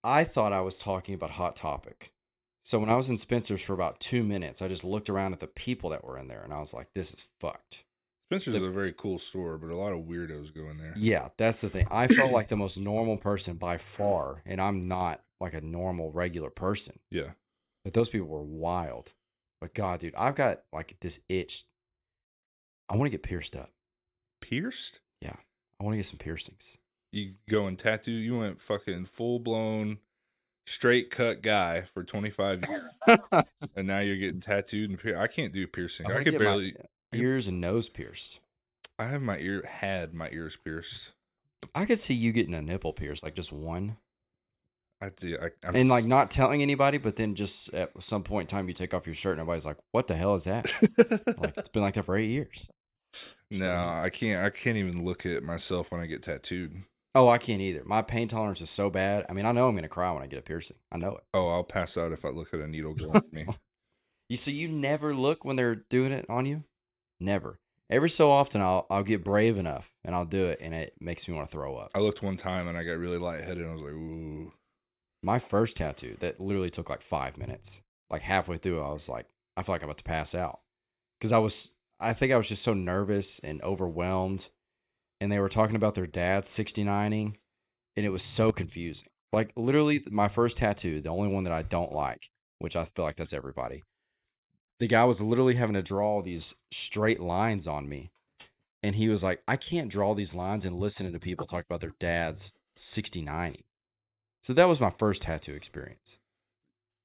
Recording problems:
high frequencies cut off; severe; nothing above 4 kHz

